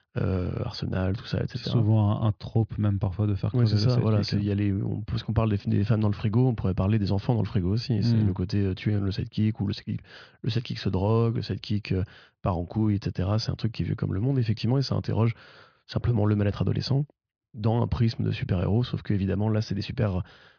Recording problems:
high frequencies cut off; noticeable; nothing above 5.5 kHz

